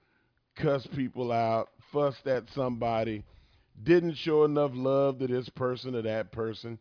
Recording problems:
high frequencies cut off; noticeable; nothing above 5.5 kHz

